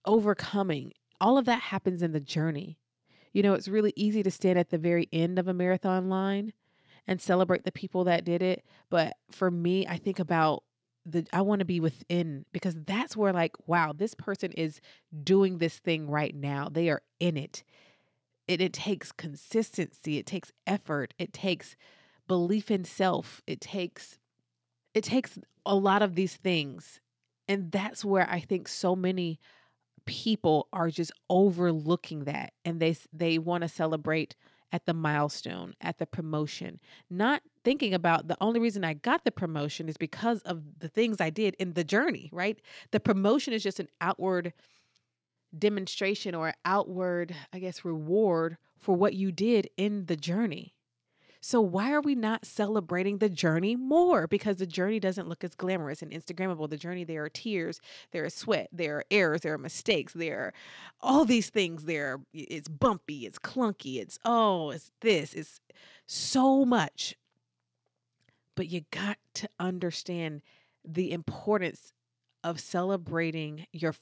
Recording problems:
high frequencies cut off; noticeable; nothing above 8 kHz

